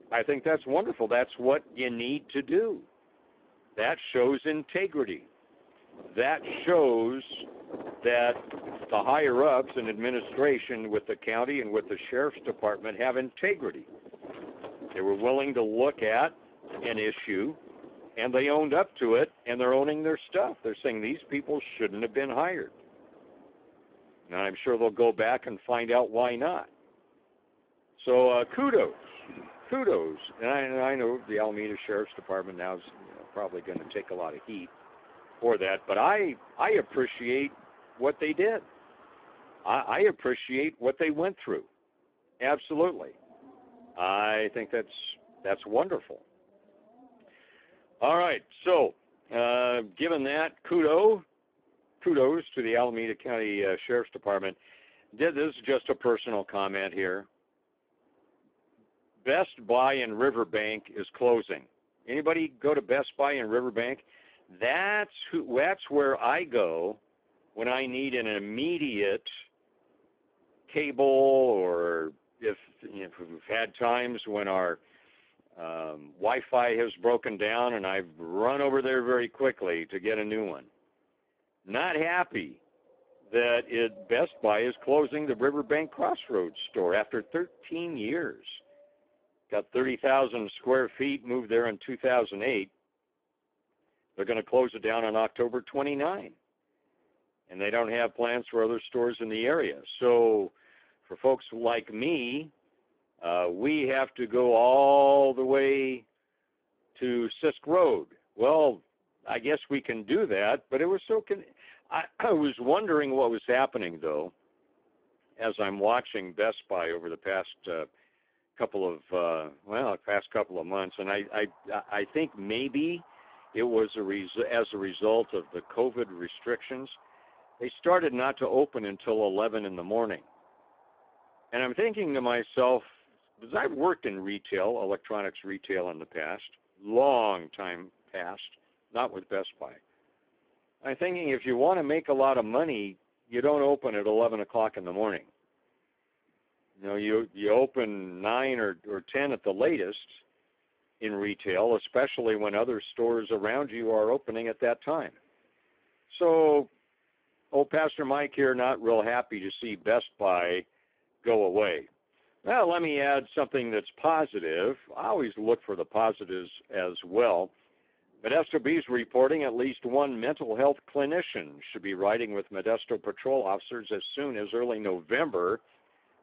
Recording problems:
phone-call audio; poor line
wind in the background; faint; throughout; 25 dB below the speech

